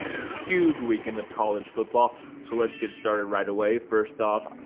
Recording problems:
phone-call audio; poor line; nothing above 3.5 kHz
traffic noise; noticeable; throughout; 15 dB below the speech

